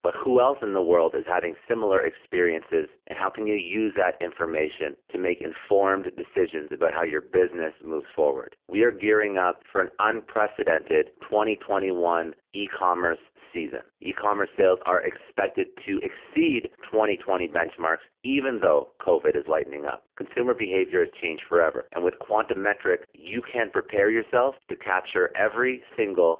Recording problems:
phone-call audio; poor line; nothing above 3 kHz

